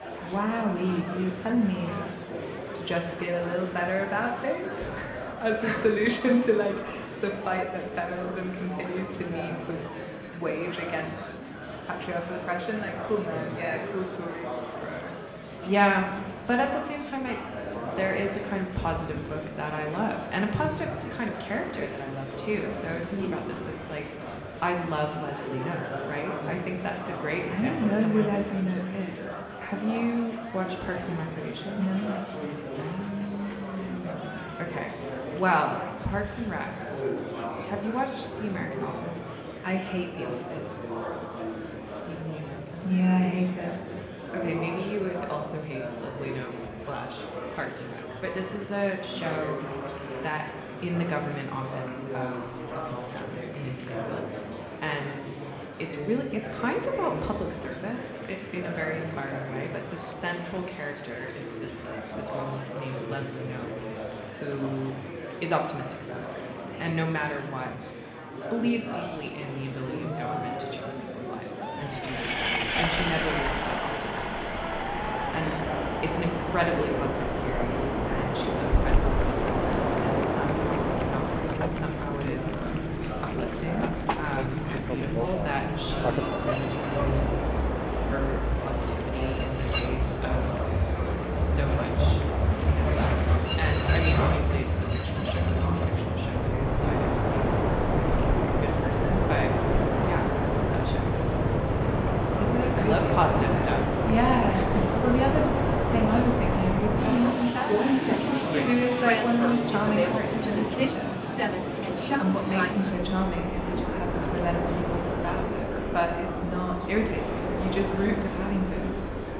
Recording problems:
high frequencies cut off; severe; nothing above 4 kHz
room echo; slight; dies away in 0.8 s
off-mic speech; somewhat distant
train or aircraft noise; very loud; from 1:13 on; 3 dB above the speech
murmuring crowd; loud; throughout; 6 dB below the speech

